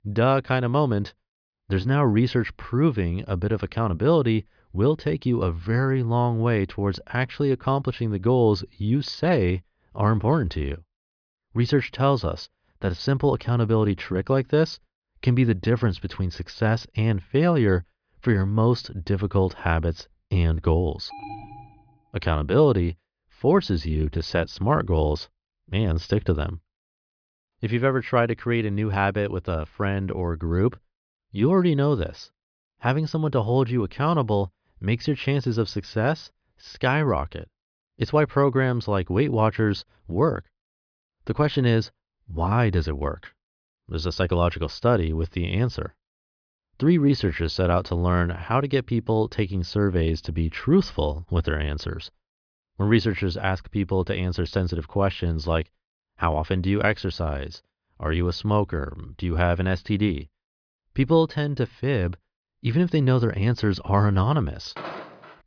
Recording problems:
high frequencies cut off; noticeable; nothing above 5.5 kHz
alarm; faint; at 21 s; peak 15 dB below the speech
footsteps; faint; at 1:05; peak 10 dB below the speech

